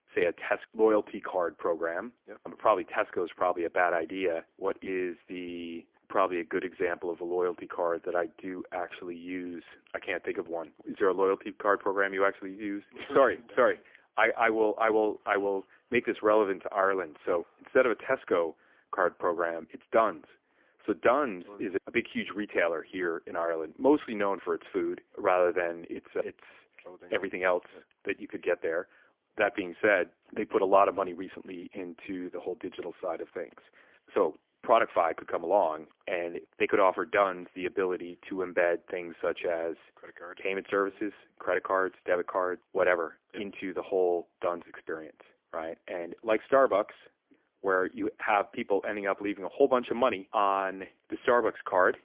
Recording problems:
phone-call audio; poor line; nothing above 3.5 kHz

